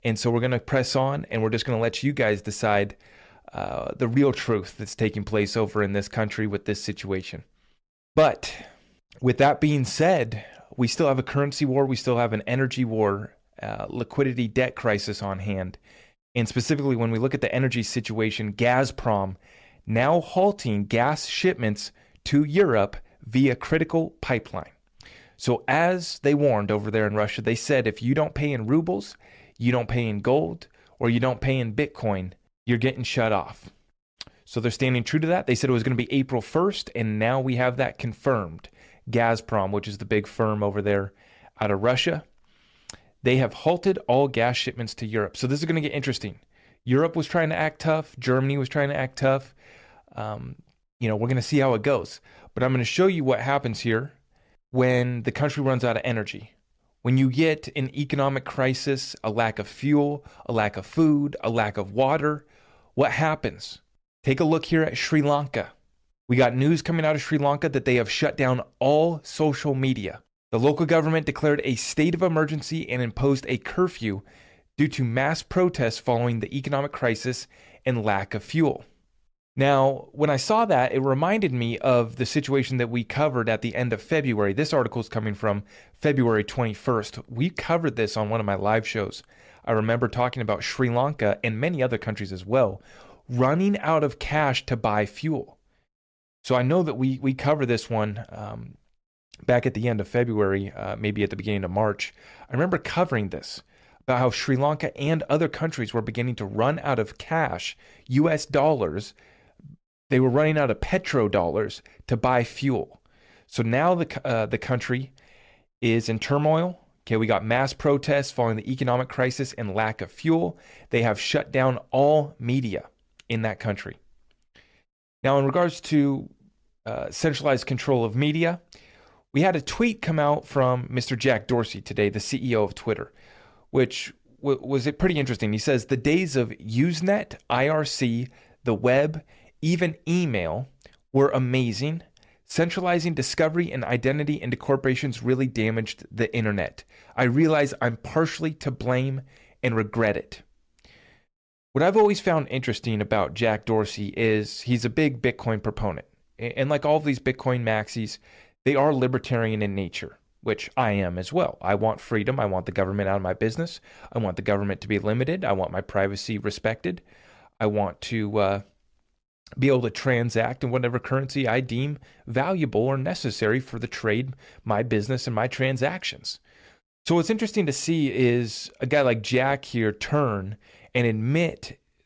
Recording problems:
high frequencies cut off; noticeable; nothing above 8 kHz

